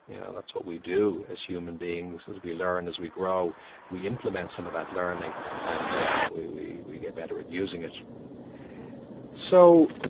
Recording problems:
phone-call audio; poor line; nothing above 3.5 kHz
traffic noise; loud; throughout; 9 dB below the speech

